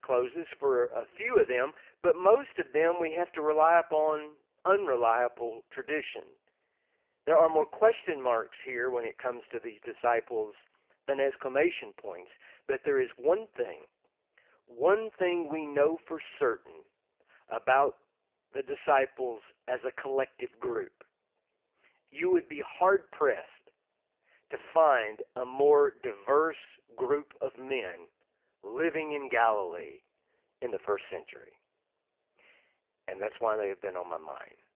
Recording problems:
phone-call audio; poor line; nothing above 3 kHz

